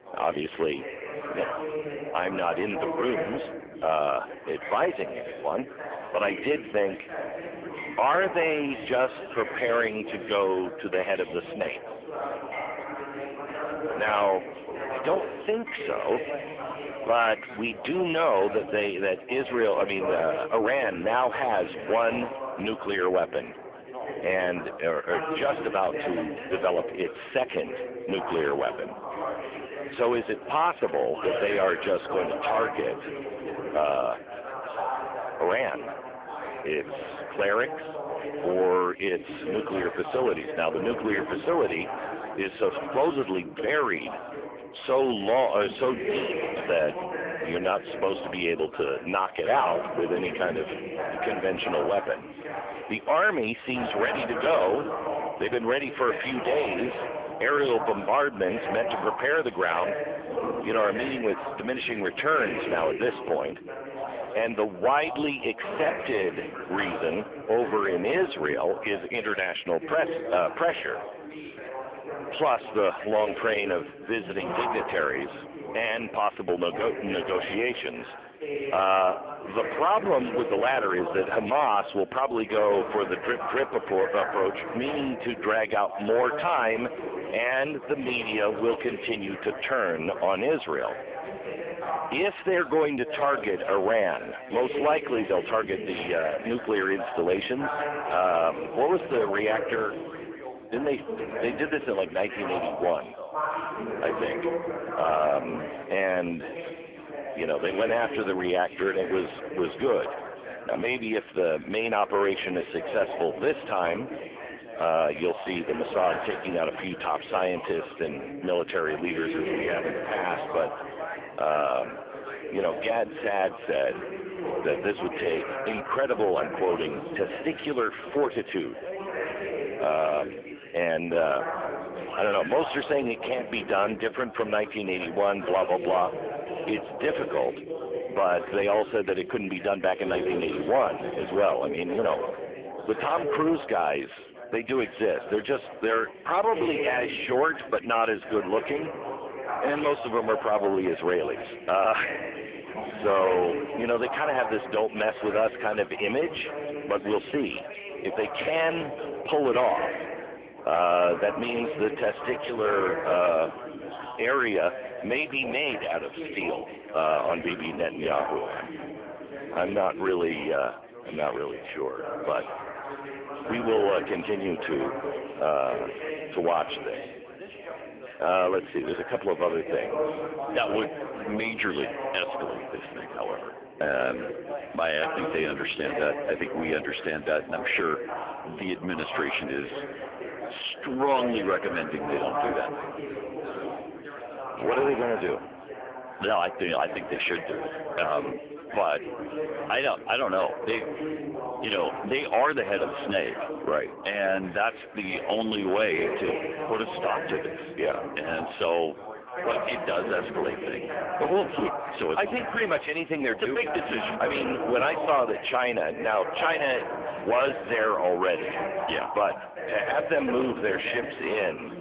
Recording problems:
phone-call audio; poor line; nothing above 3.5 kHz
distortion; slight; 6% of the sound clipped
background chatter; loud; throughout; 4 voices, 7 dB below the speech
household noises; faint; throughout; 25 dB below the speech

